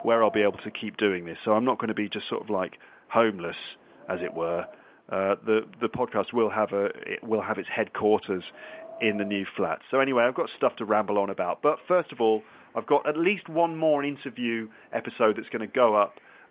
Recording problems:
phone-call audio
wind in the background; noticeable; throughout; 20 dB below the speech

